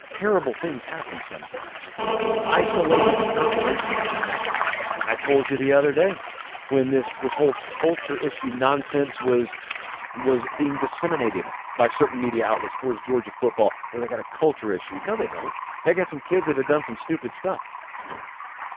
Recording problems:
phone-call audio; poor line; nothing above 3 kHz
rain or running water; loud; throughout; 9 dB below the speech
phone ringing; loud; from 2 to 5.5 s; peak 4 dB above the speech
door banging; faint; at 18 s; peak 15 dB below the speech

